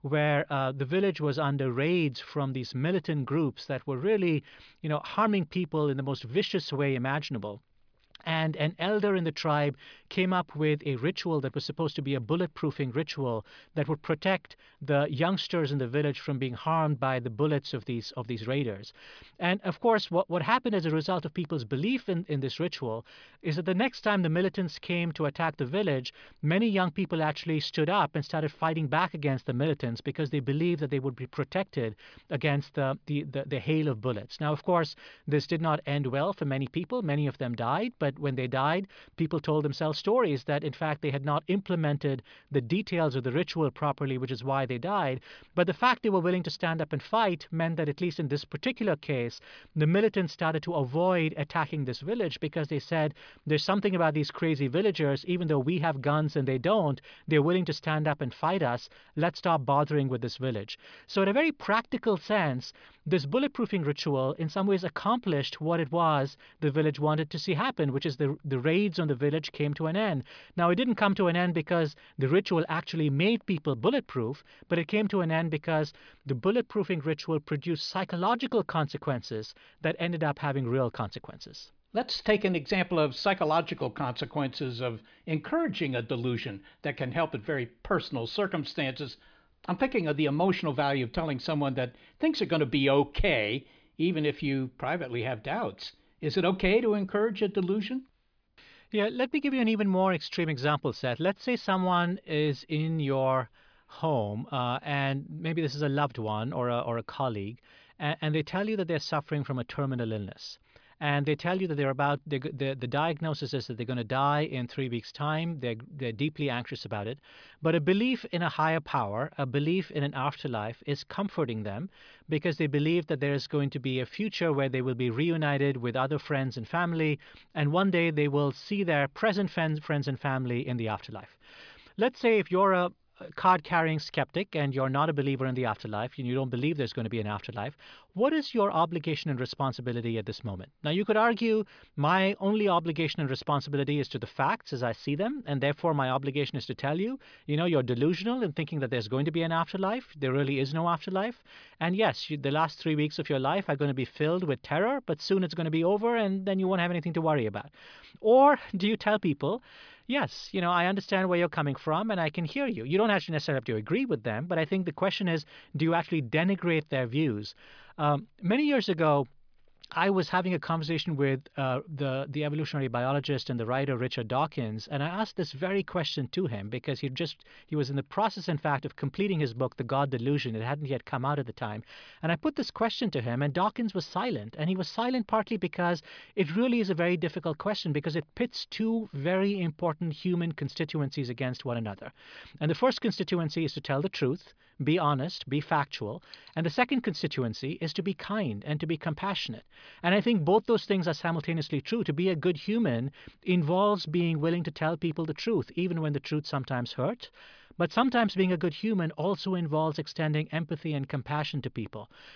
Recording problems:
high frequencies cut off; noticeable; nothing above 5.5 kHz

